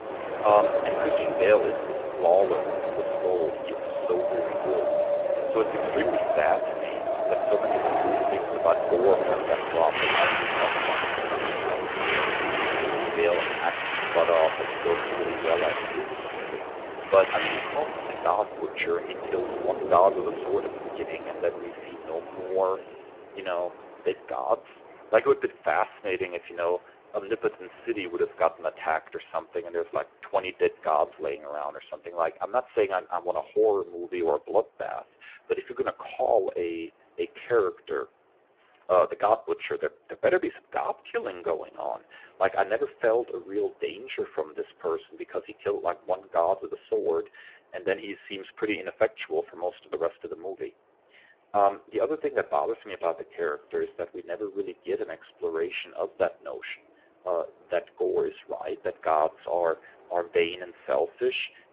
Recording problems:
phone-call audio; poor line
wind in the background; very loud; throughout; as loud as the speech

